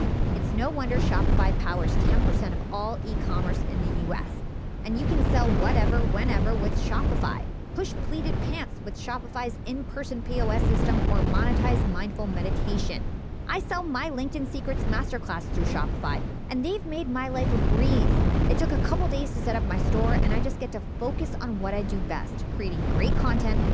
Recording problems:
high frequencies cut off; noticeable; nothing above 8 kHz
wind noise on the microphone; heavy; 2 dB below the speech

